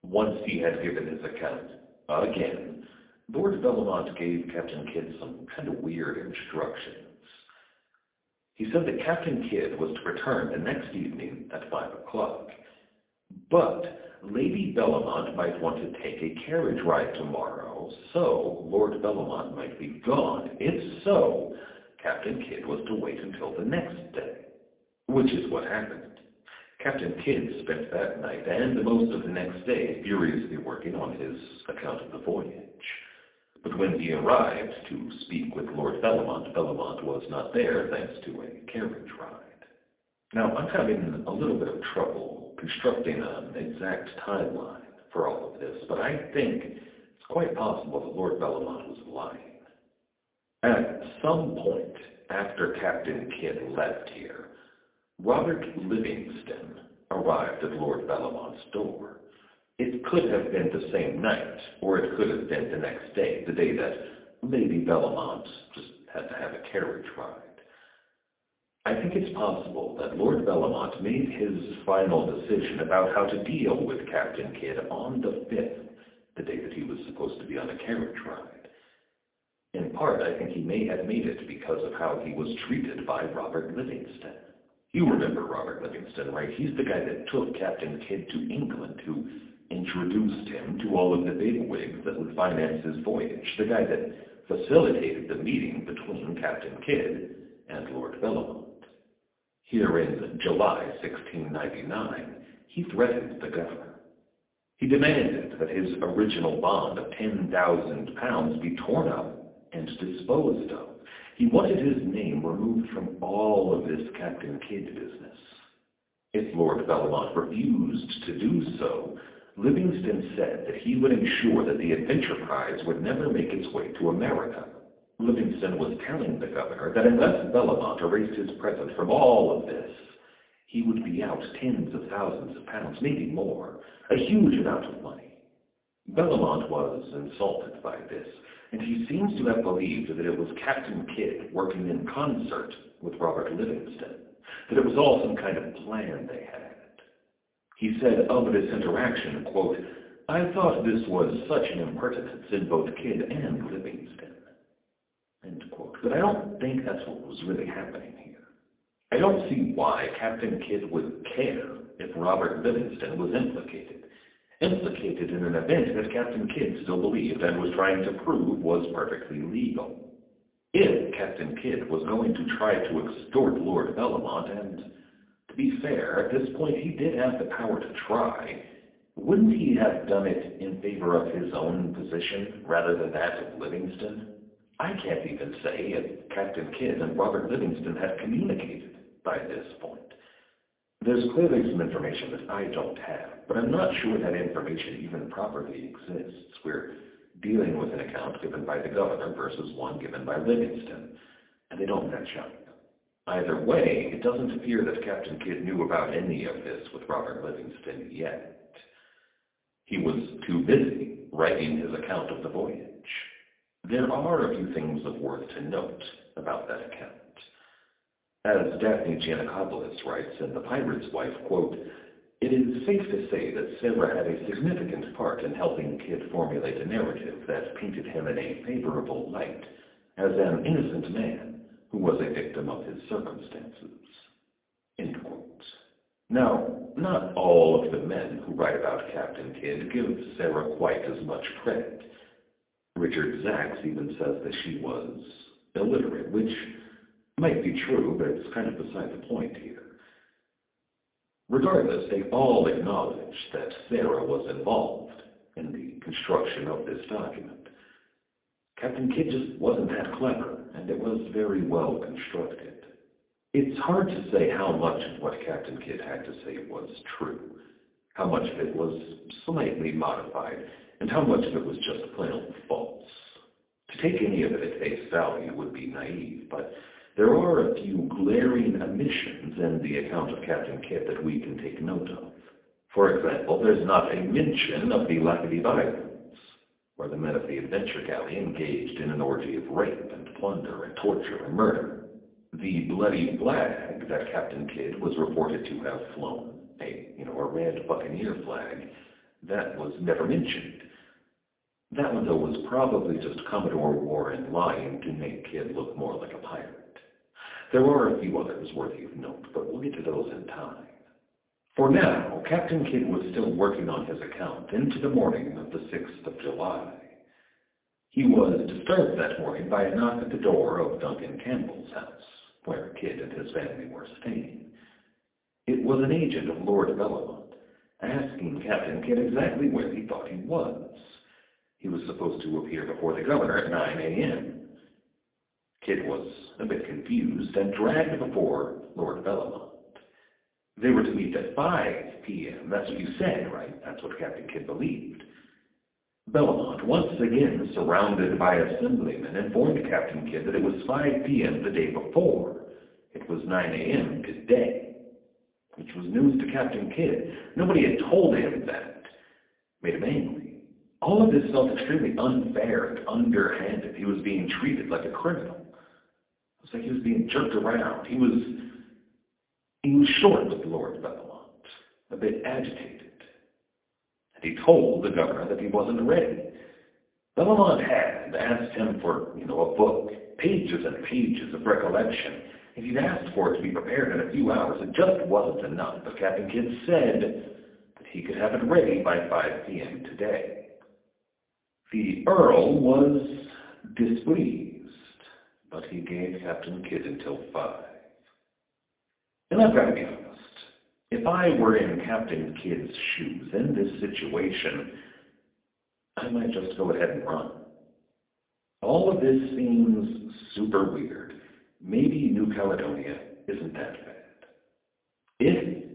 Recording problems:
phone-call audio; poor line
room echo; slight; dies away in 0.6 s
off-mic speech; somewhat distant

